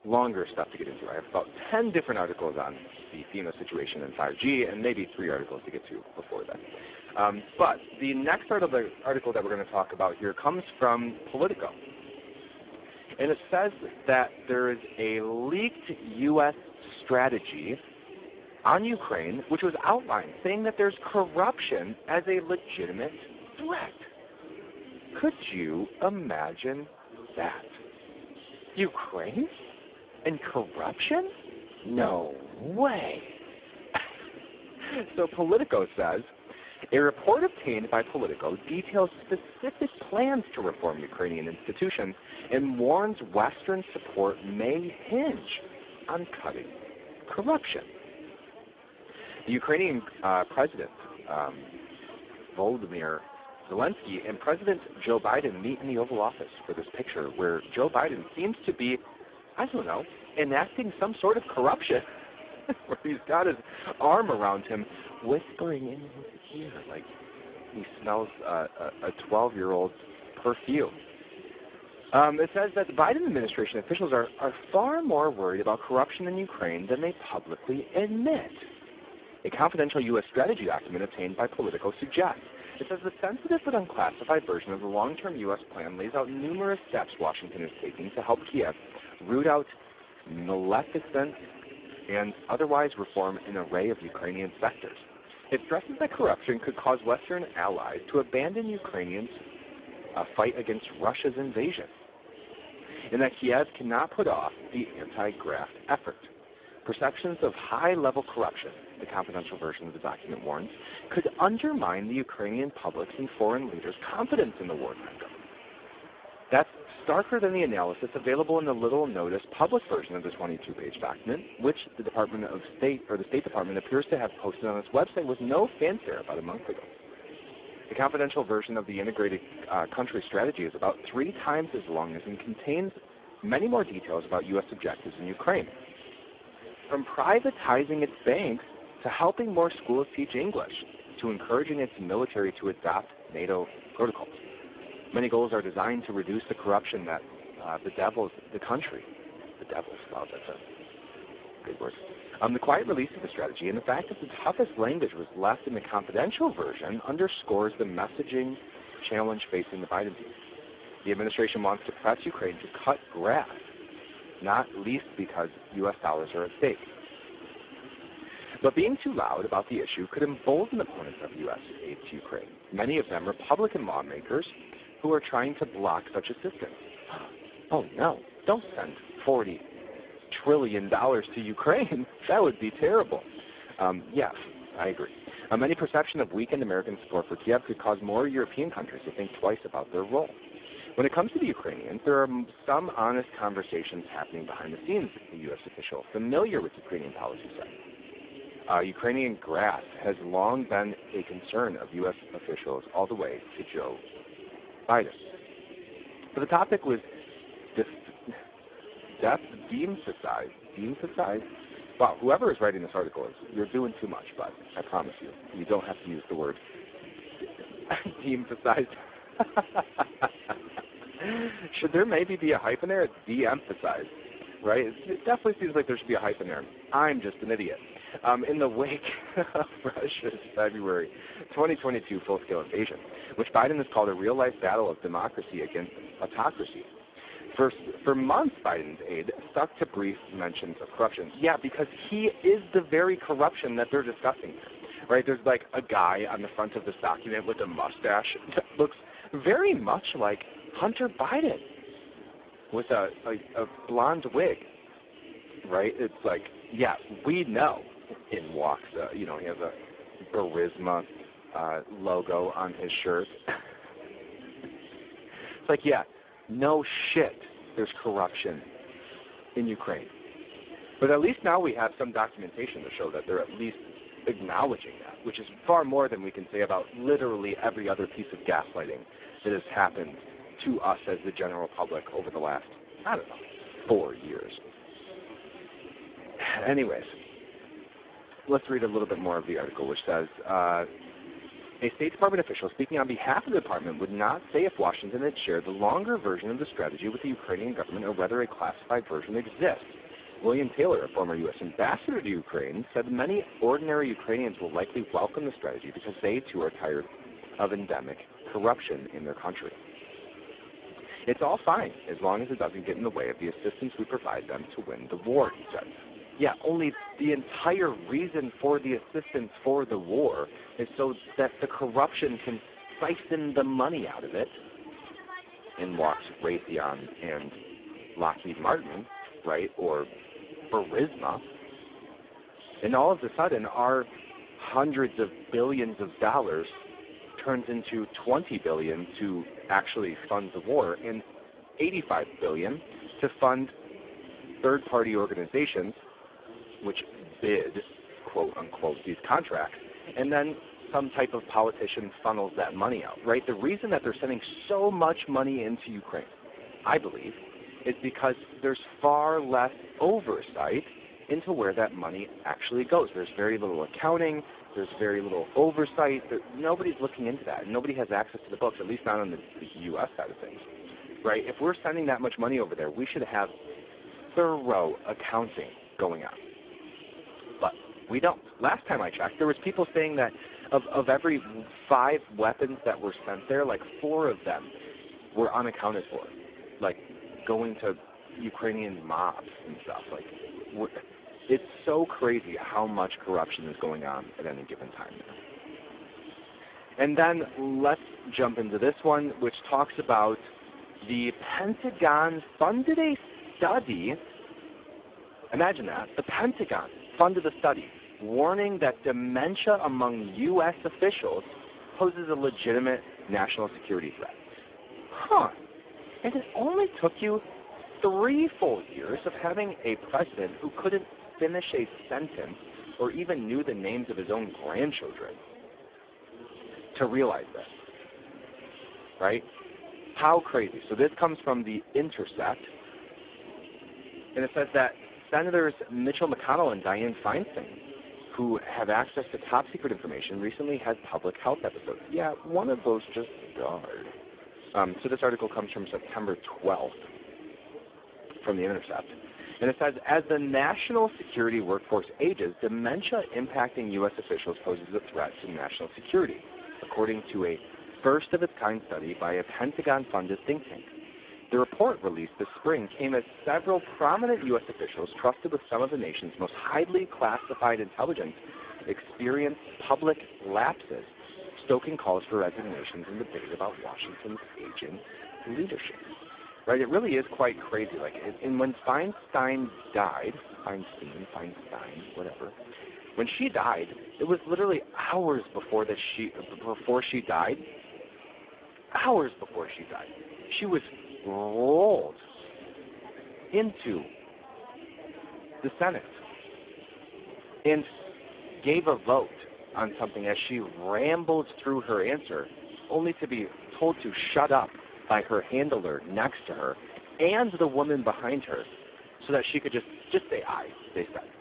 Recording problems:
phone-call audio; poor line
murmuring crowd; noticeable; throughout; 20 dB below the speech

